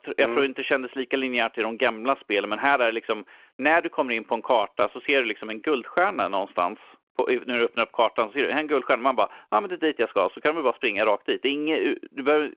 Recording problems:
phone-call audio

